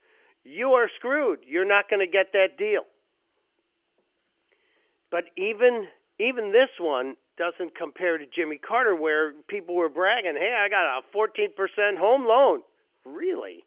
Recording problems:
phone-call audio

